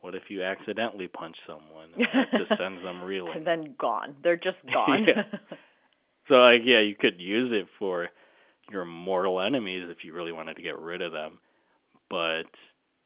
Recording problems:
phone-call audio; nothing above 3.5 kHz

